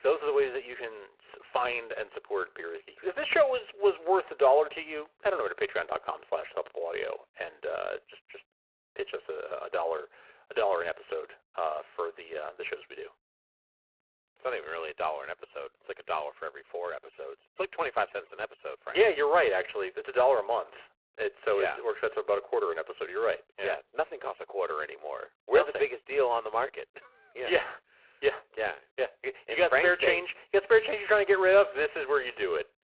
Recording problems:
phone-call audio; poor line; nothing above 4 kHz

